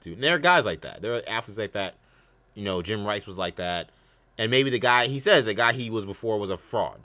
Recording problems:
high frequencies cut off; severe; nothing above 4 kHz

